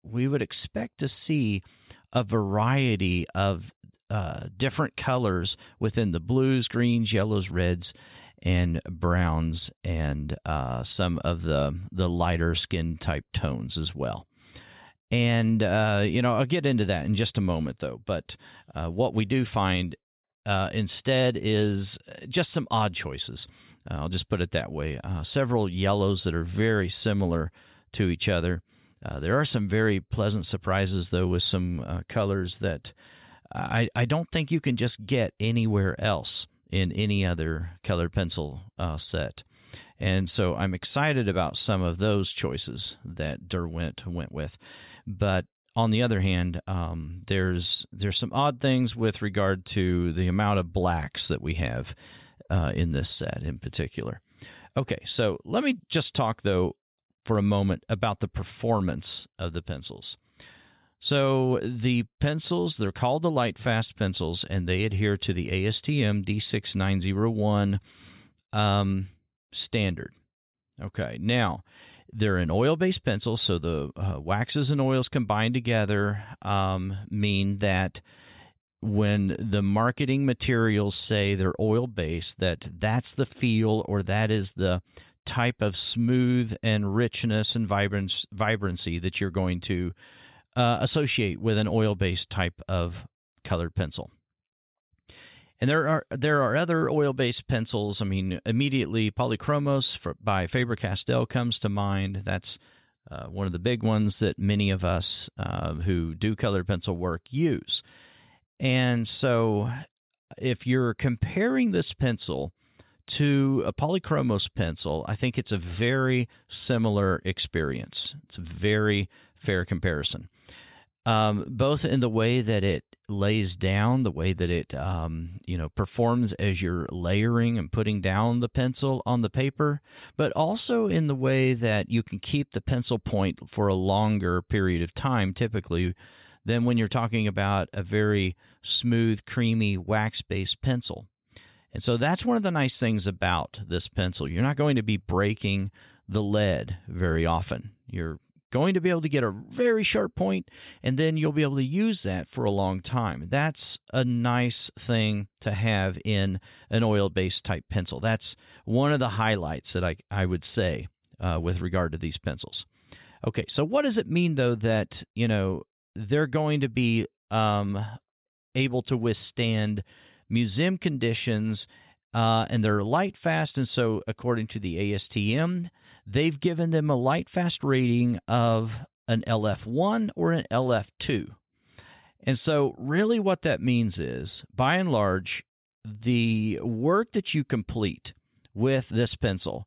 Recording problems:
high frequencies cut off; severe; nothing above 4 kHz

